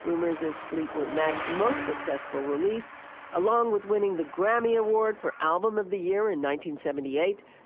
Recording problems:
phone-call audio; nothing above 3 kHz
traffic noise; noticeable; throughout; 10 dB below the speech

